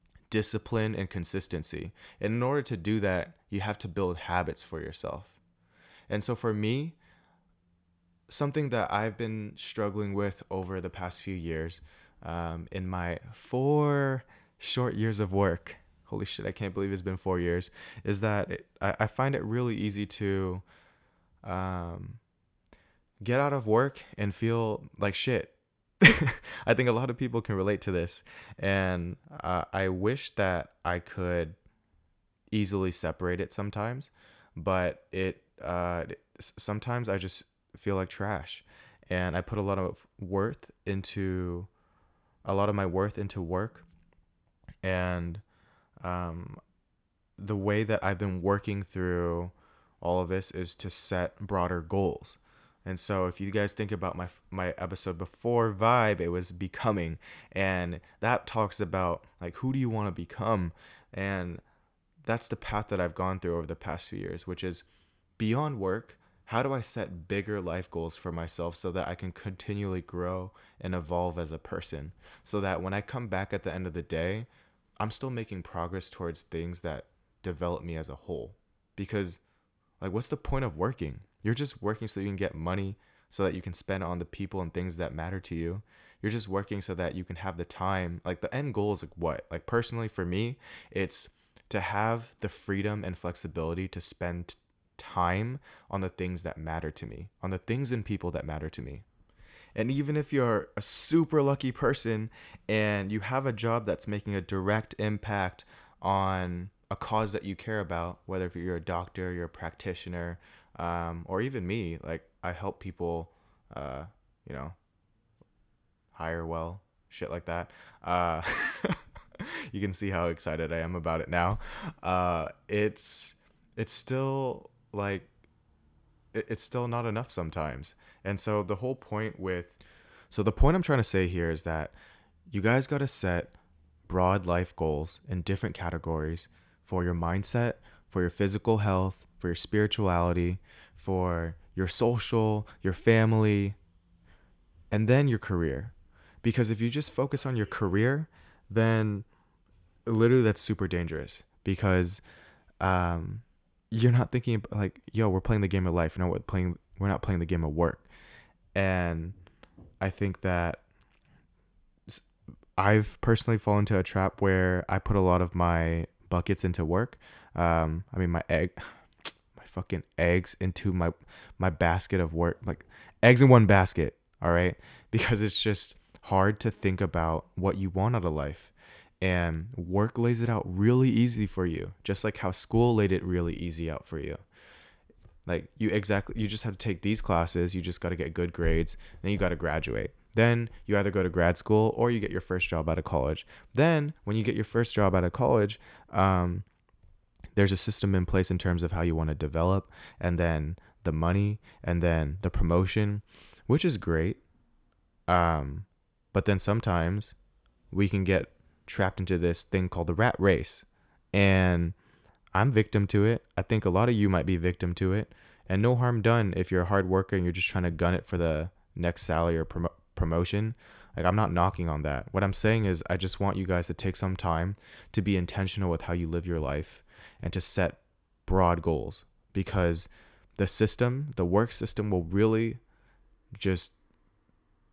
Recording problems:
high frequencies cut off; severe; nothing above 4 kHz

